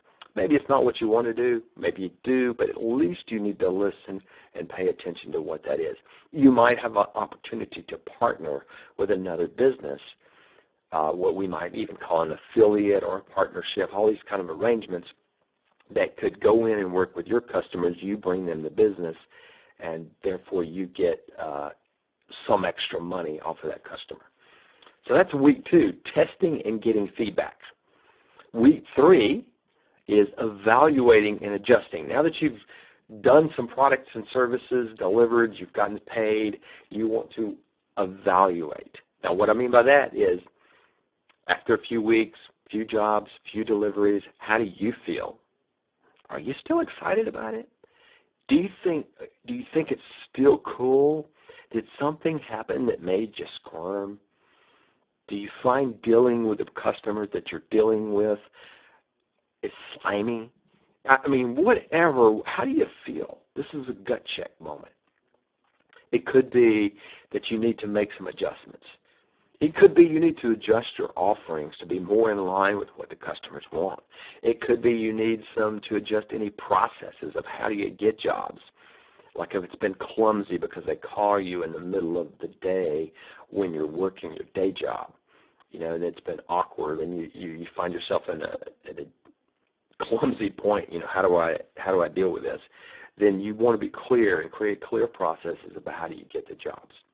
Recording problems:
phone-call audio; poor line

